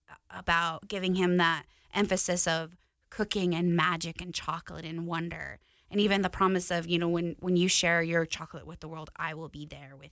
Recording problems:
high frequencies cut off; noticeable; nothing above 8 kHz

